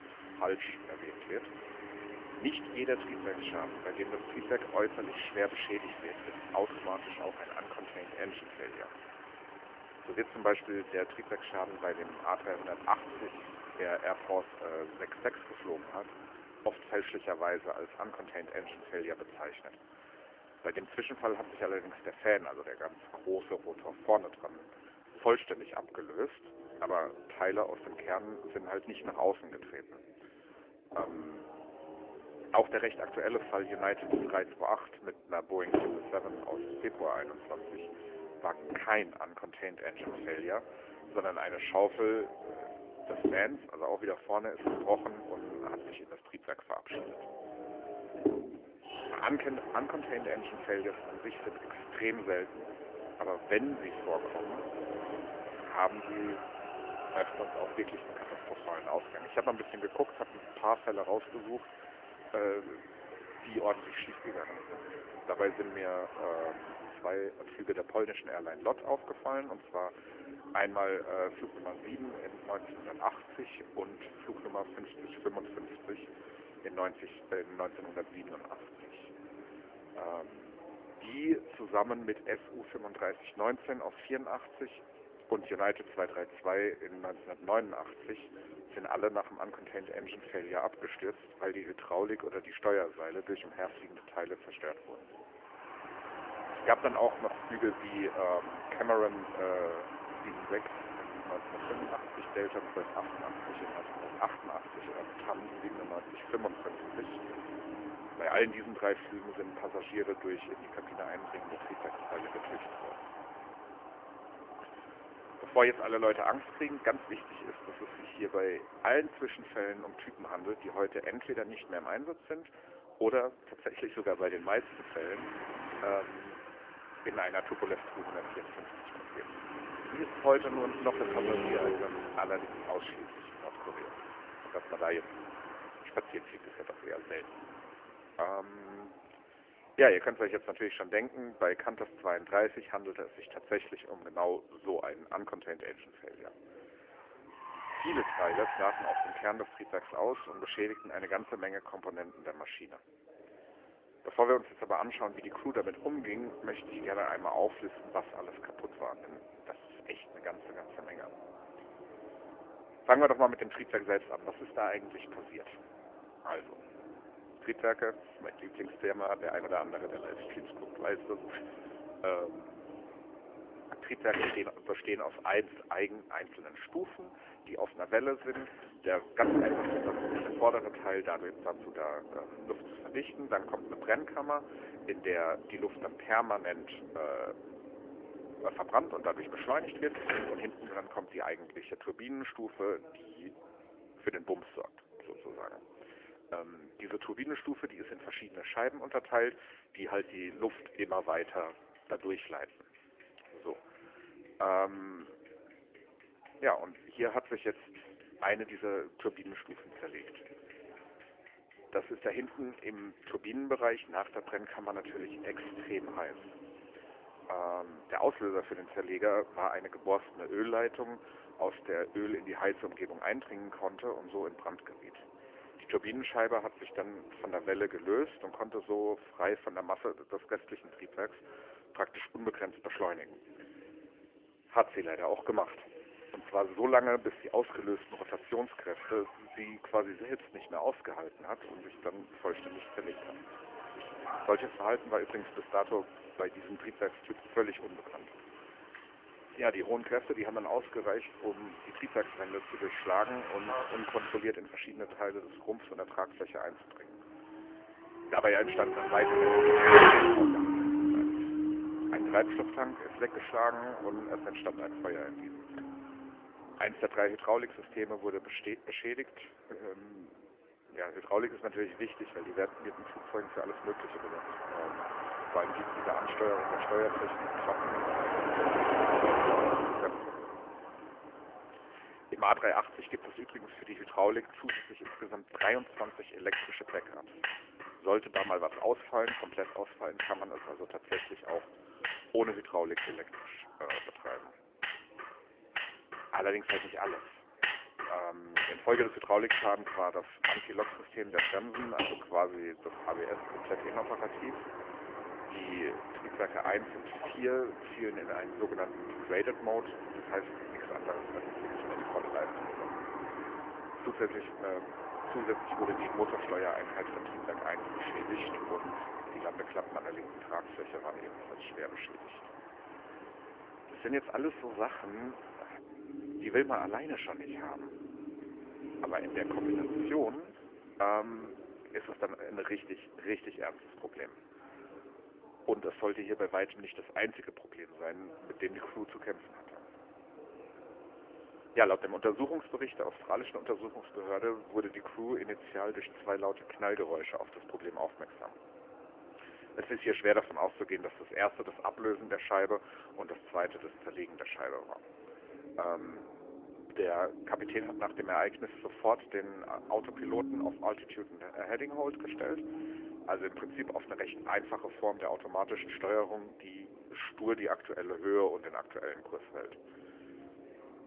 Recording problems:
phone-call audio; nothing above 3 kHz
traffic noise; loud; throughout; 1 dB below the speech
background chatter; faint; throughout; 4 voices, 20 dB below the speech

